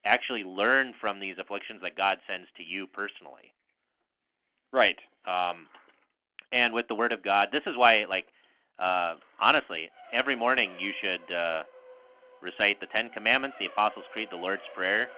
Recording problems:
phone-call audio
traffic noise; faint; from 5 s on; 25 dB below the speech

